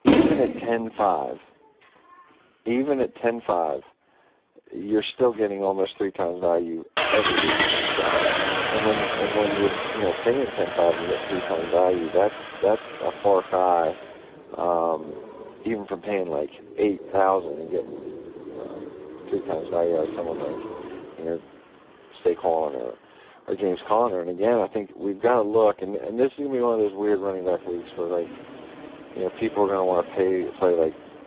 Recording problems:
phone-call audio; poor line
traffic noise; loud; throughout; 3 dB below the speech

